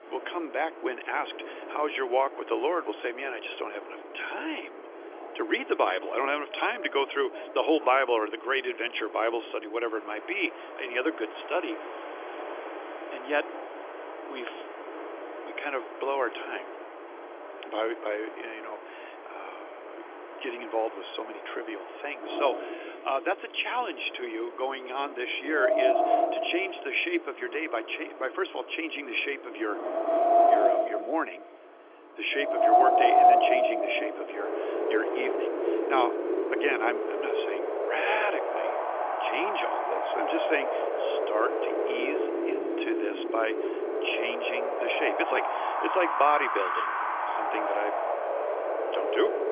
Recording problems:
phone-call audio; nothing above 3.5 kHz
wind in the background; very loud; throughout; 2 dB above the speech

